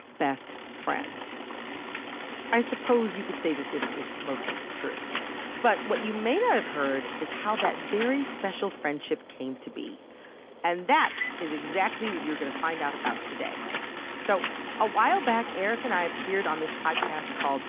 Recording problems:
phone-call audio; nothing above 3.5 kHz
traffic noise; loud; throughout; 5 dB below the speech

